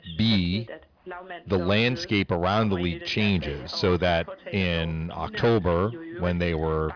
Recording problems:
high frequencies cut off; noticeable; nothing above 5.5 kHz
distortion; slight; 5% of the sound clipped
voice in the background; noticeable; throughout; 15 dB below the speech

